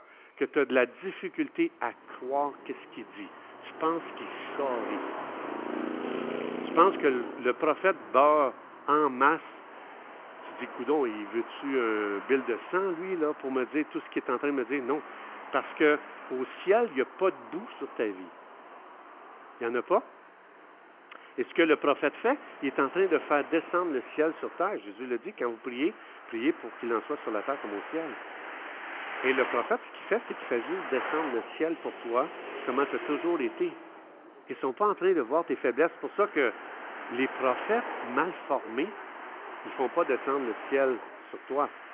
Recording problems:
phone-call audio
traffic noise; noticeable; throughout; 10 dB below the speech

